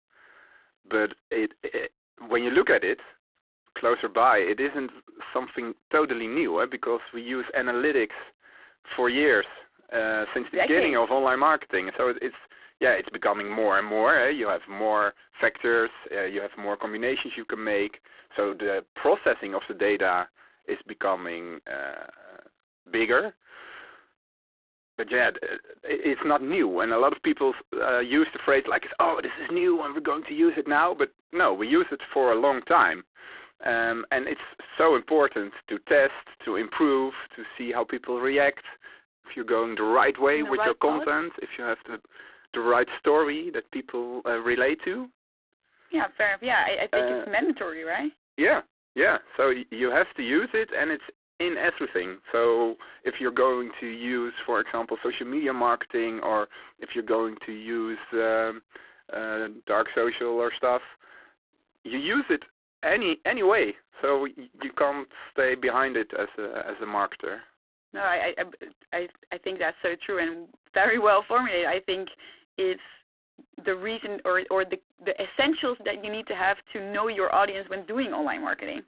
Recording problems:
phone-call audio; poor line; nothing above 3.5 kHz

